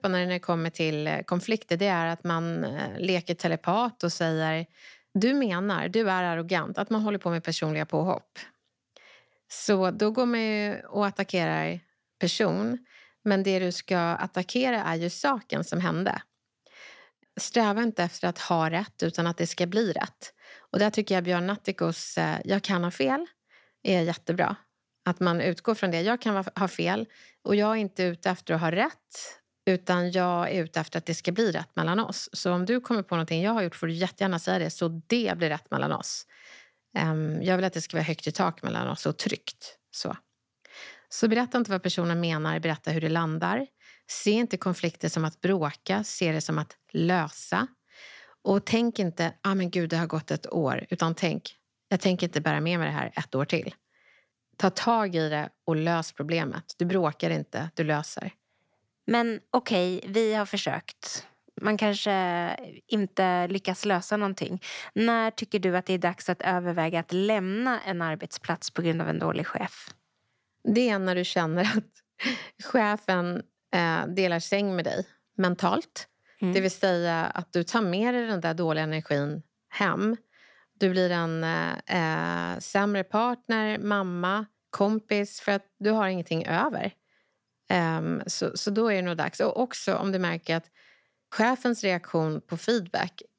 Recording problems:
high frequencies cut off; noticeable; nothing above 8 kHz

